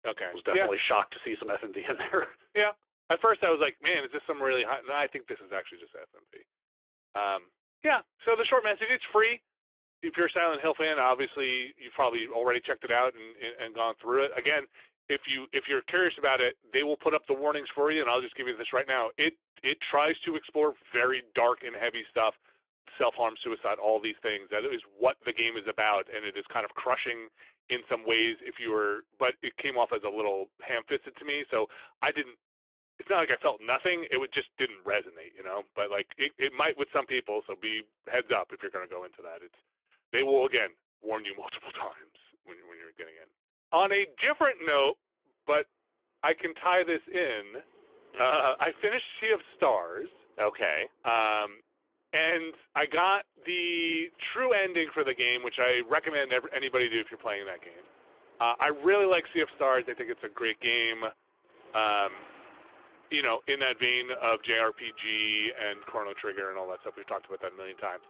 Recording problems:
phone-call audio; nothing above 3.5 kHz
traffic noise; faint; from 45 s on; 30 dB below the speech

